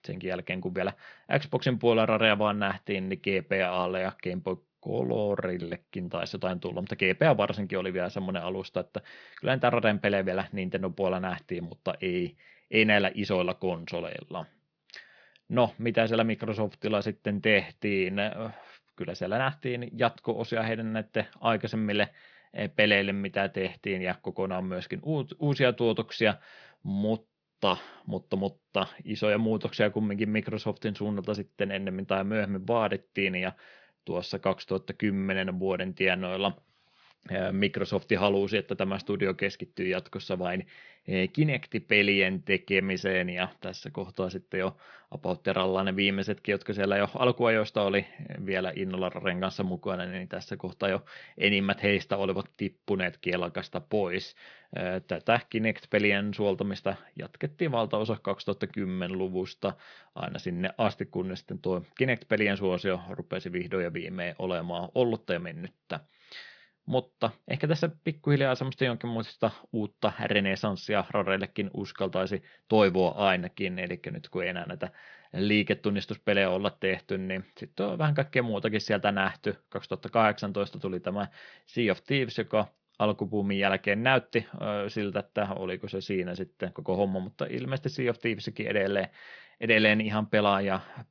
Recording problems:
high frequencies cut off; noticeable; nothing above 5.5 kHz

